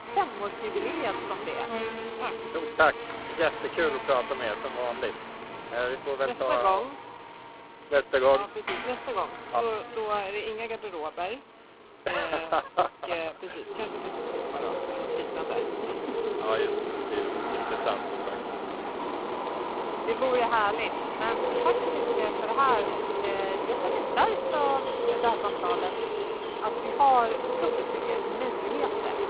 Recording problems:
phone-call audio; poor line; nothing above 4 kHz
animal sounds; loud; throughout; 2 dB below the speech

